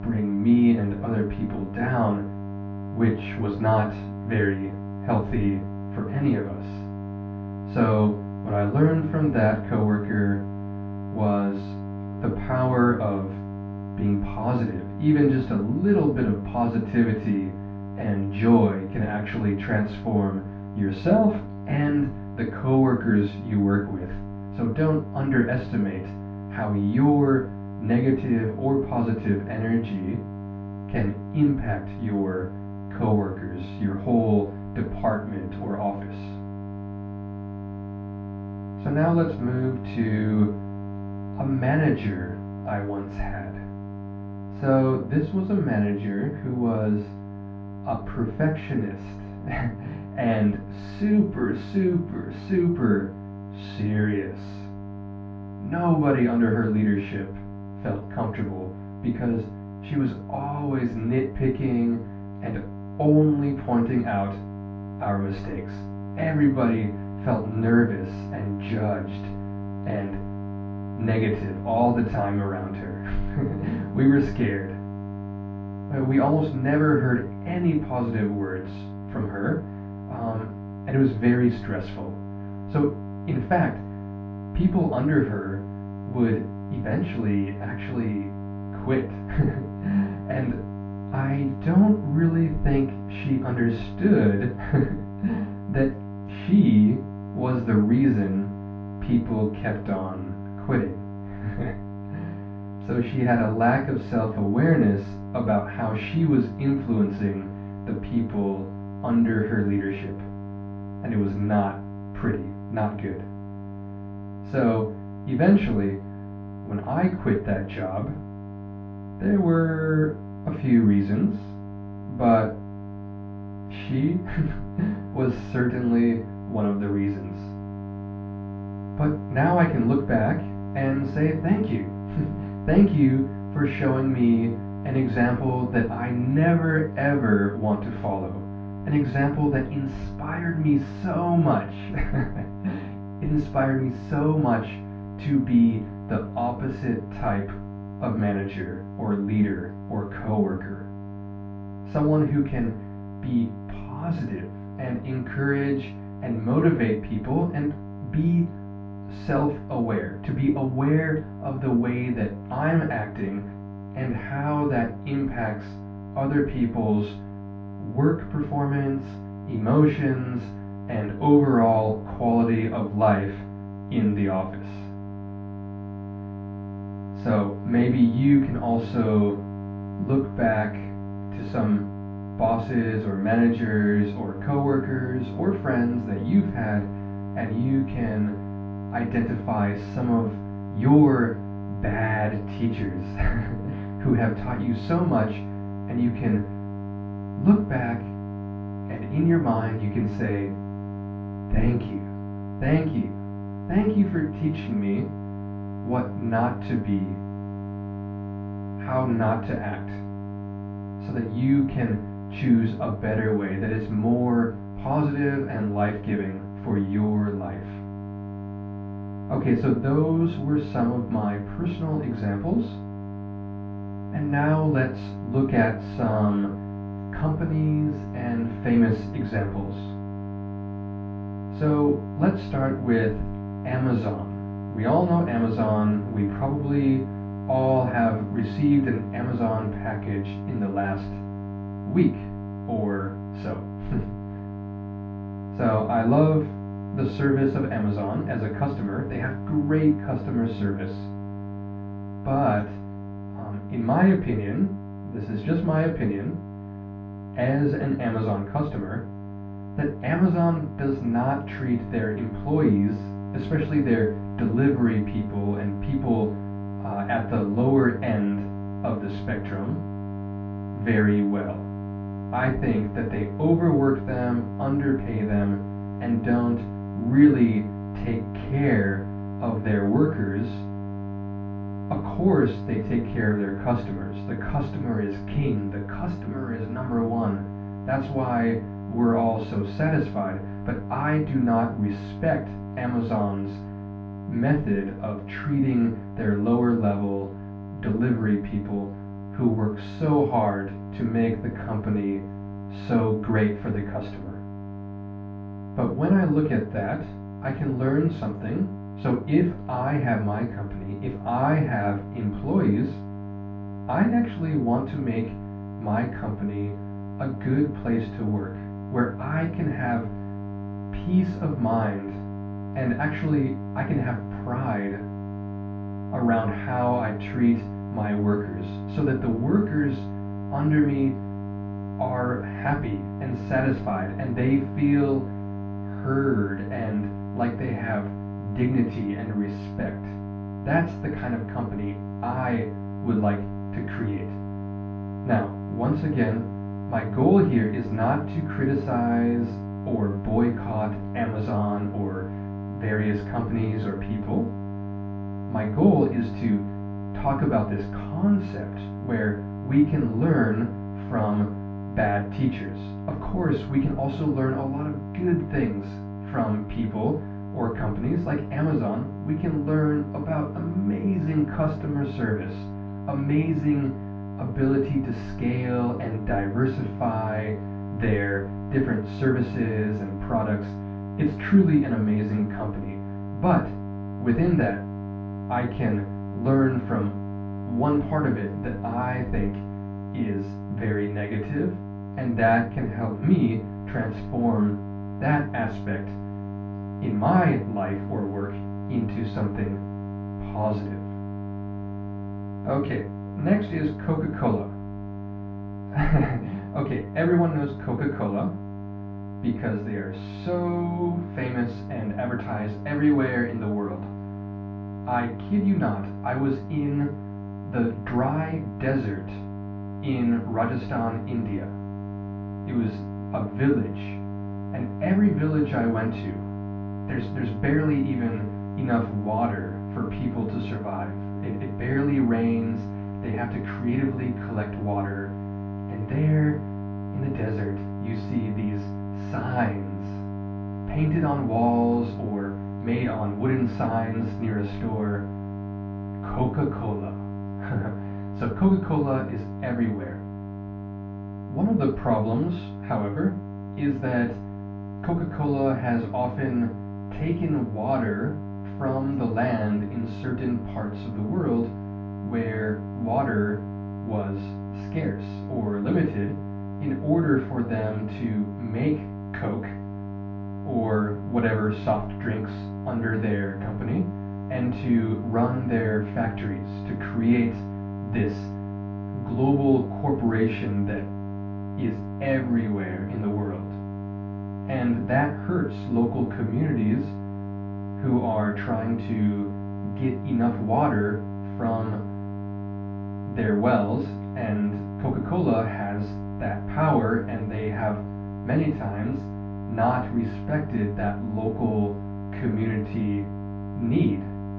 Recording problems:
off-mic speech; far
muffled; very; fading above 1.5 kHz
room echo; noticeable; dies away in 0.3 s
high frequencies cut off; slight; nothing above 8 kHz
electrical hum; noticeable; throughout; 50 Hz, 10 dB below the speech

